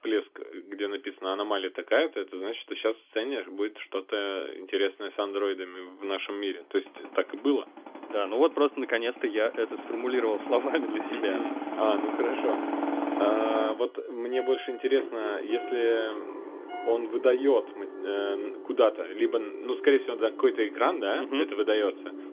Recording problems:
phone-call audio; nothing above 3.5 kHz
traffic noise; loud; throughout; 8 dB below the speech

